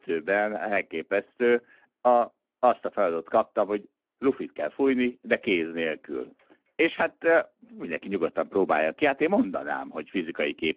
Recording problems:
phone-call audio

